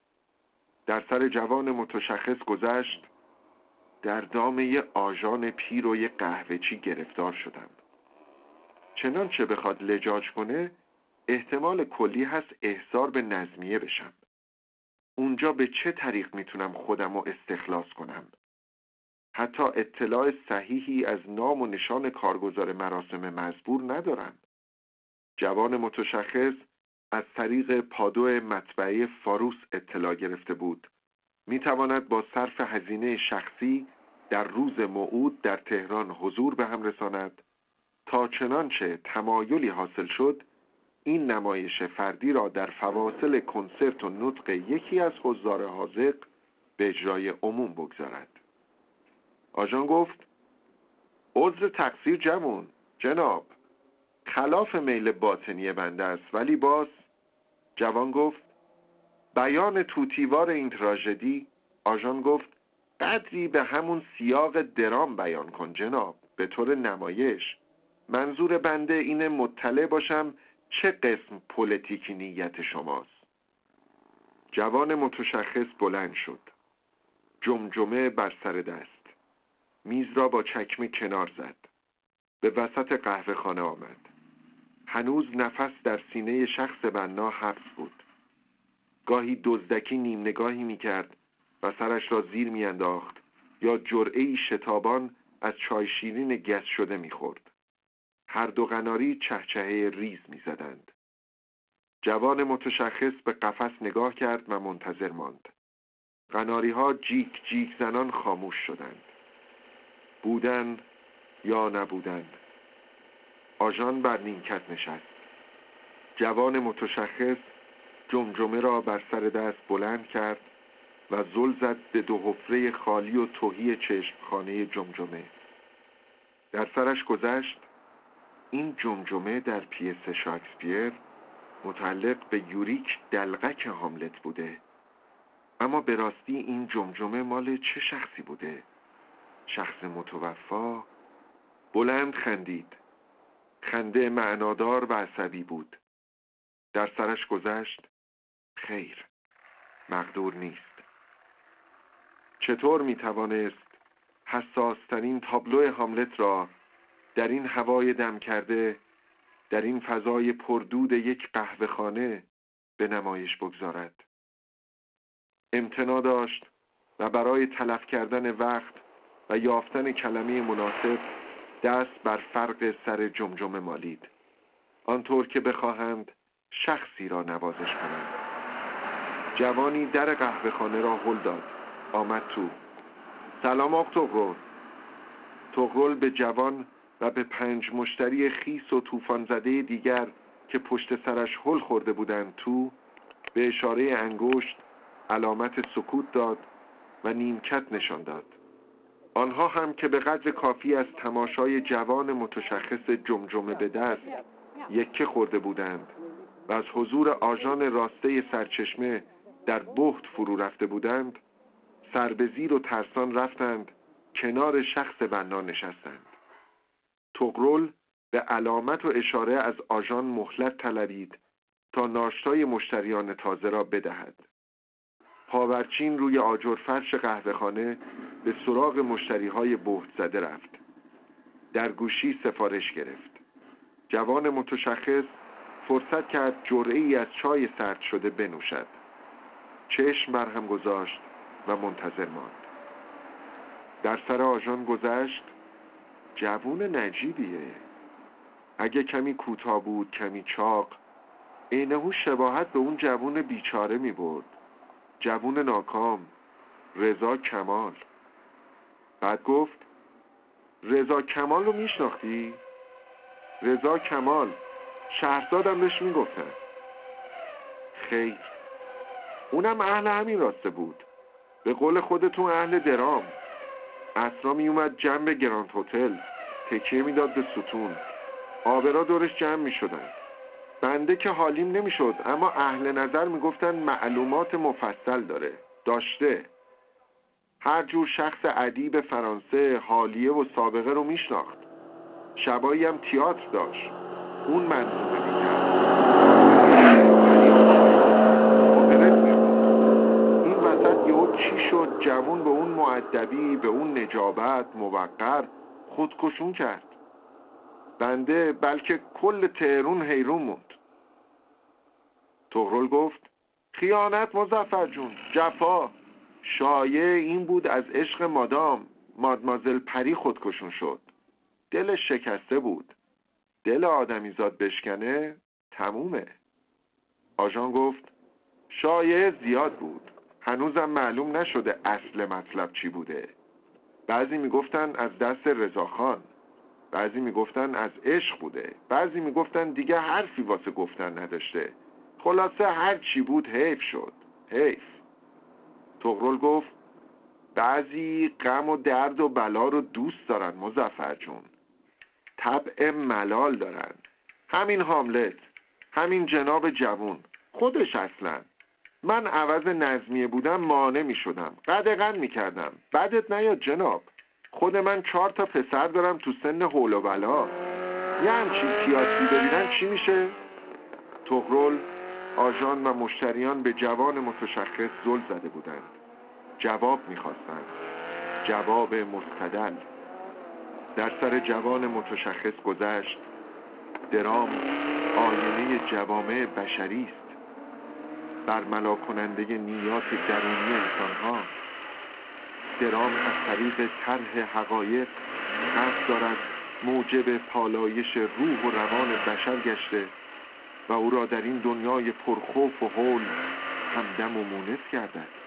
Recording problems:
phone-call audio
traffic noise; very loud; throughout; 1 dB above the speech

